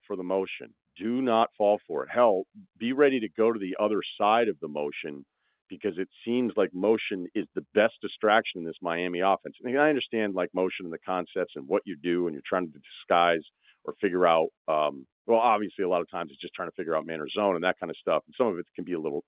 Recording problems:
phone-call audio; nothing above 3.5 kHz

